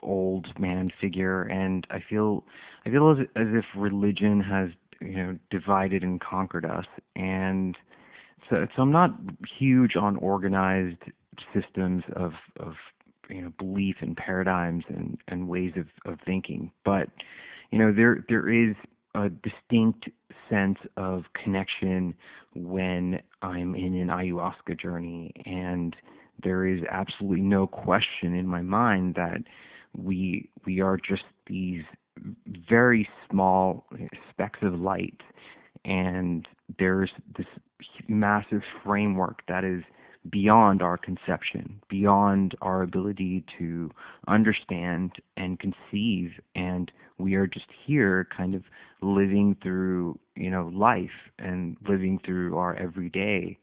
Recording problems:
phone-call audio

